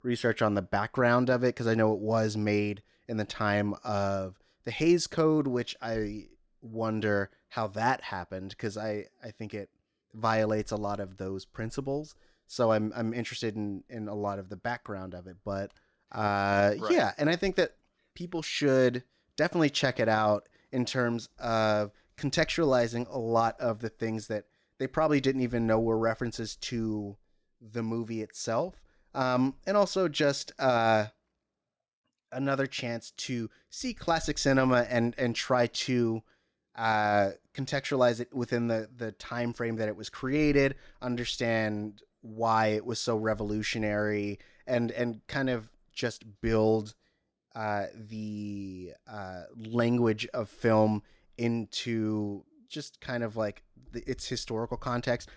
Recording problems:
high frequencies cut off; noticeable; nothing above 8 kHz

